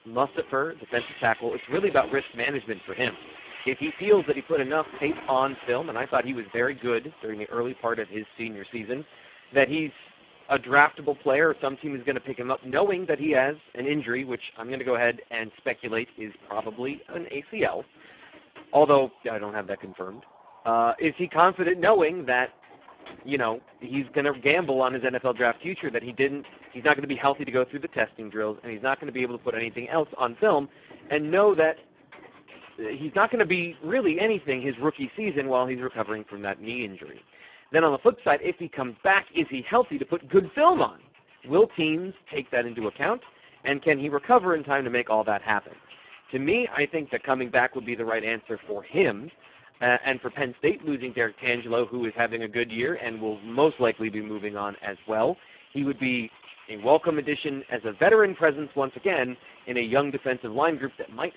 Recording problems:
phone-call audio; poor line
household noises; faint; throughout; 25 dB below the speech
traffic noise; faint; throughout; 30 dB below the speech

